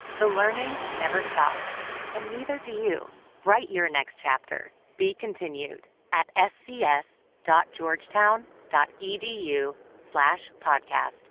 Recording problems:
phone-call audio; poor line; nothing above 3.5 kHz
traffic noise; loud; throughout; 8 dB below the speech

